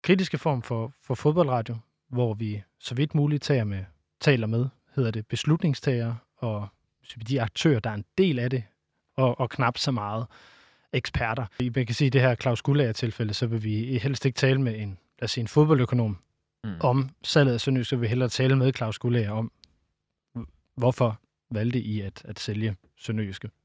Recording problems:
high frequencies cut off; noticeable; nothing above 8 kHz

